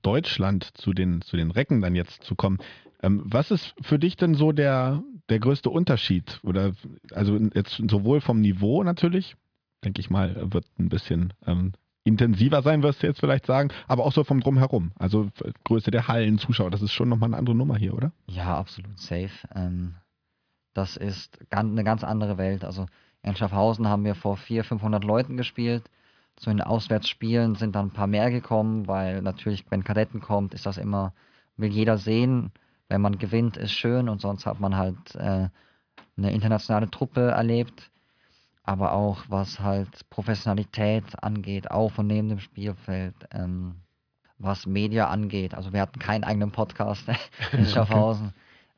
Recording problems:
high frequencies cut off; noticeable; nothing above 5.5 kHz

